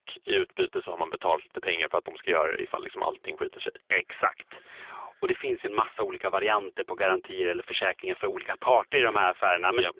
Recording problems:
phone-call audio; poor line; nothing above 3.5 kHz

